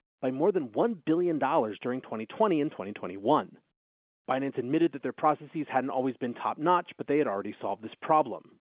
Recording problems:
phone-call audio

